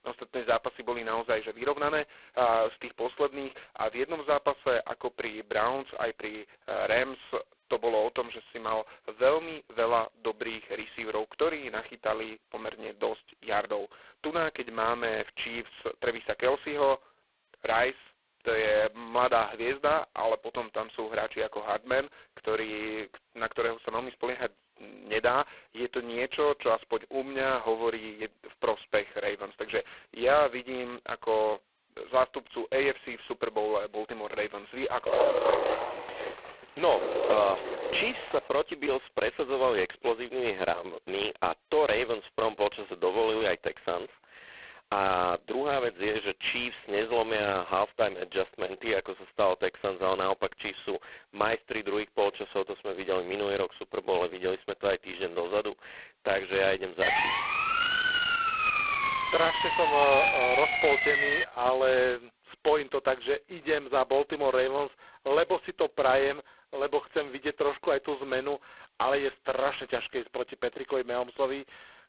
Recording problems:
phone-call audio; poor line; nothing above 4 kHz
dog barking; loud; from 35 to 38 s; peak 6 dB above the speech
siren; loud; from 57 s to 1:01; peak 6 dB above the speech

